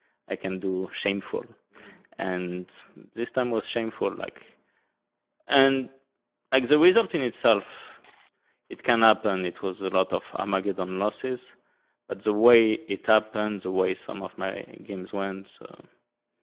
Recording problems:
phone-call audio; nothing above 3.5 kHz

